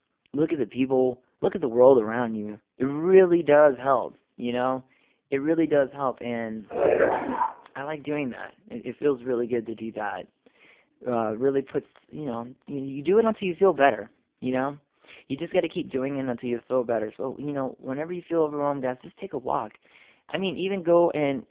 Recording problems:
phone-call audio; poor line; nothing above 3.5 kHz
dog barking; loud; at 6.5 s; peak 3 dB above the speech

